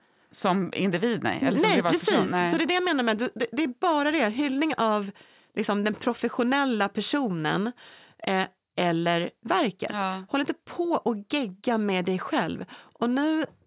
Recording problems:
high frequencies cut off; severe; nothing above 4 kHz

